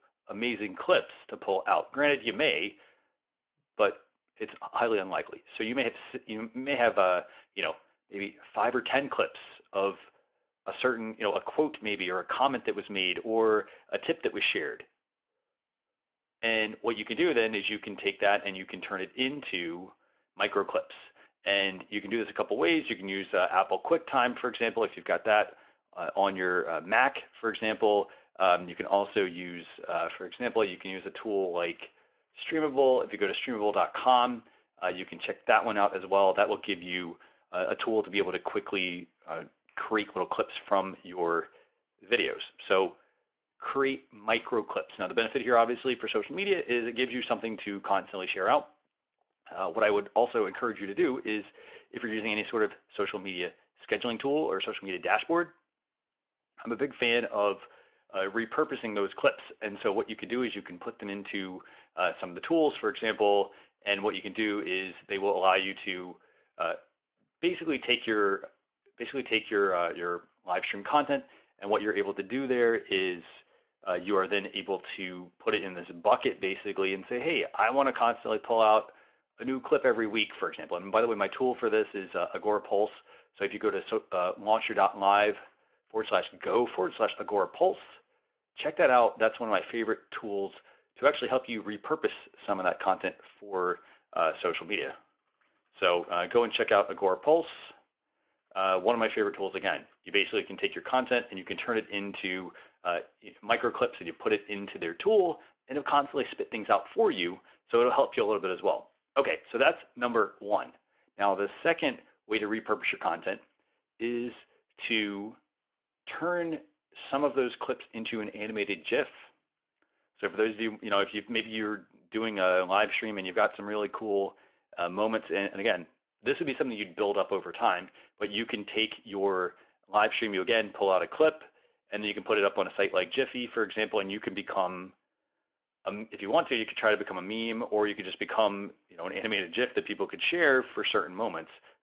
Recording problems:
phone-call audio; nothing above 3.5 kHz

